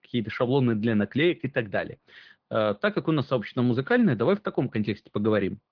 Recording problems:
high frequencies cut off; noticeable; nothing above 5.5 kHz
garbled, watery; slightly

